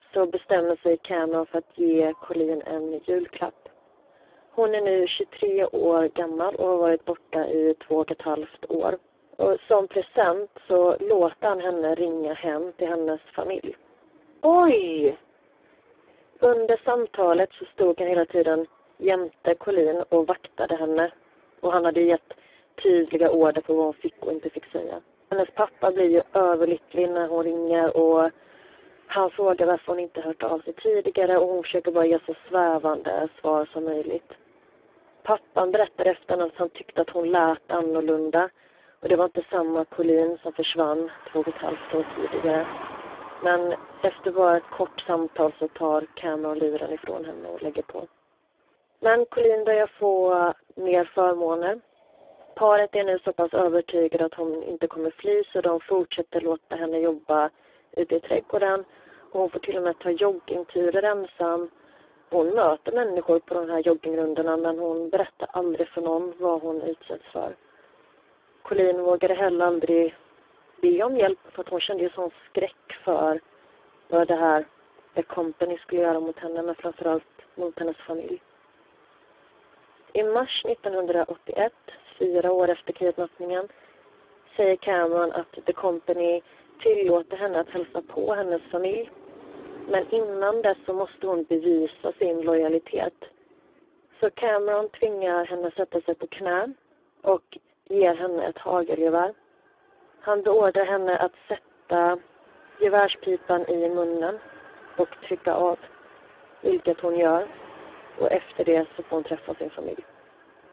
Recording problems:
phone-call audio; poor line
traffic noise; faint; throughout; 25 dB below the speech

